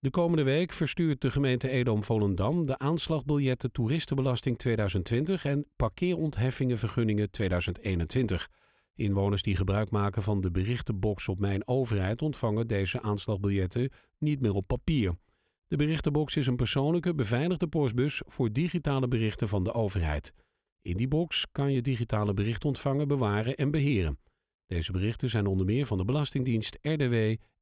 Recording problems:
high frequencies cut off; severe; nothing above 4 kHz

